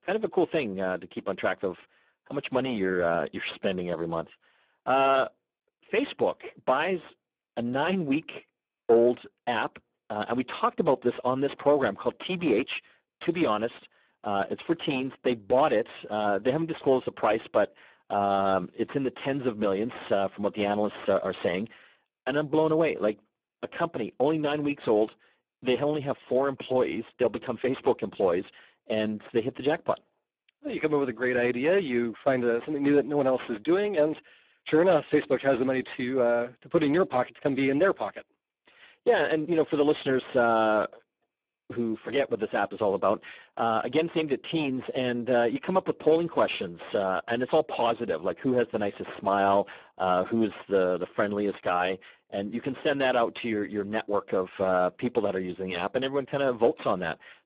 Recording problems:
phone-call audio; poor line
distortion; slight; 15 dB below the speech

